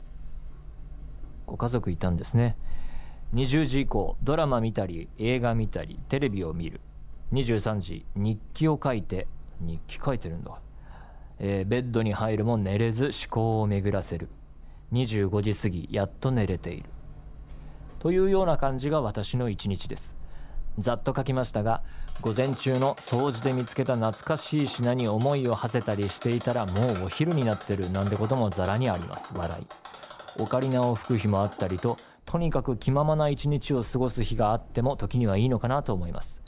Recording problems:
high frequencies cut off; severe; nothing above 4 kHz
machinery noise; noticeable; throughout; 15 dB below the speech

